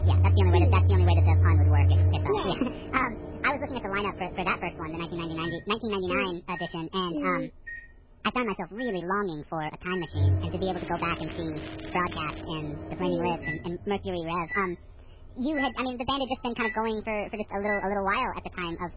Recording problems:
garbled, watery; badly
high frequencies cut off; severe; nothing above 4 kHz
wrong speed and pitch; too fast and too high; 1.6 times normal speed
household noises; very loud; throughout; 2 dB above the speech
crackling; noticeable; from 11 to 12 s; 15 dB below the speech

